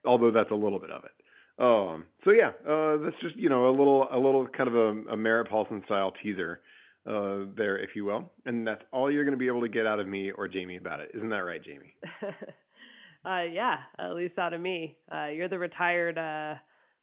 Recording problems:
phone-call audio; nothing above 3.5 kHz

